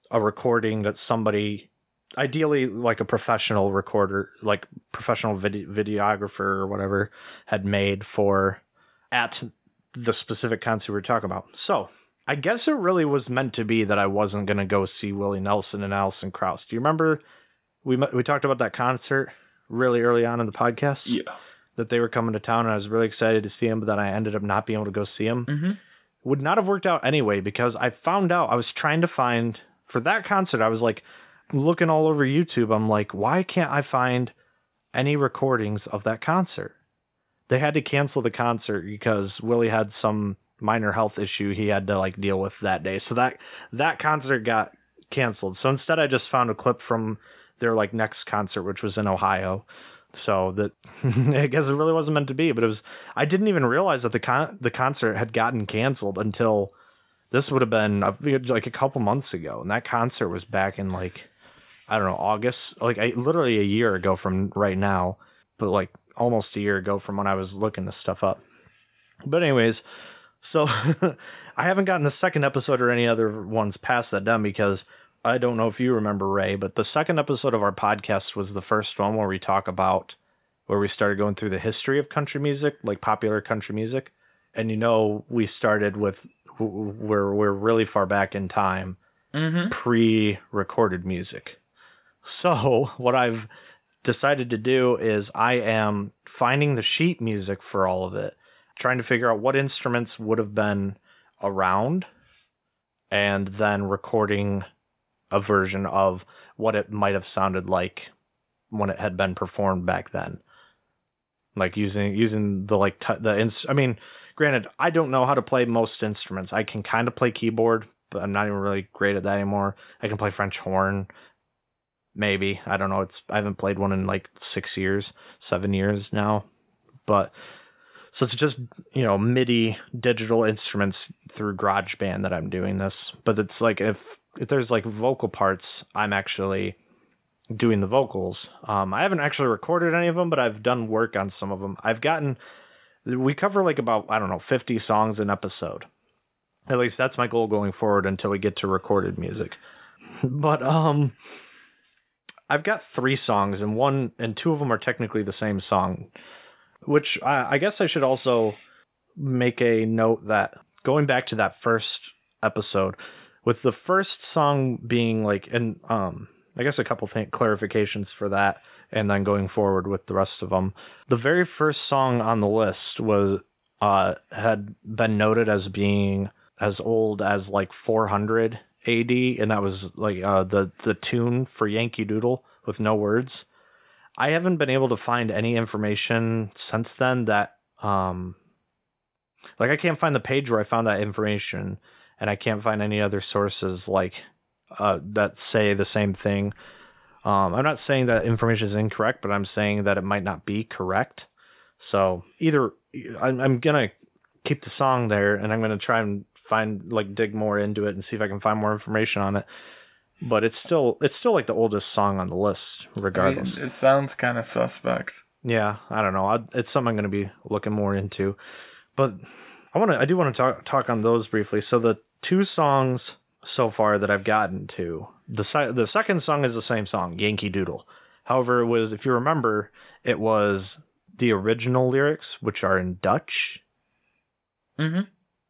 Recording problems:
high frequencies cut off; severe; nothing above 4 kHz

